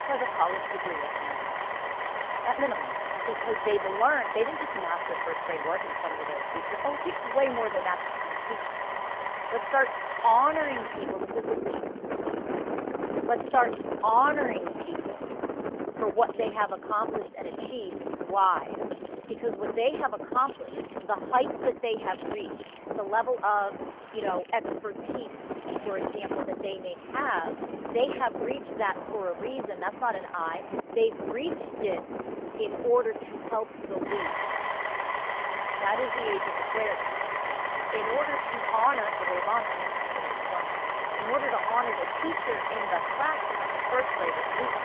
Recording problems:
phone-call audio; nothing above 3.5 kHz
traffic noise; loud; throughout; 3 dB below the speech
machinery noise; faint; throughout; 25 dB below the speech

